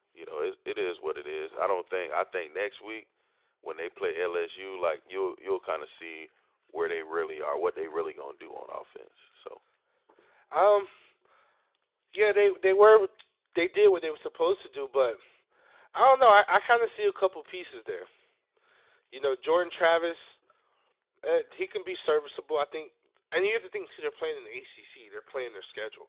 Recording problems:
phone-call audio

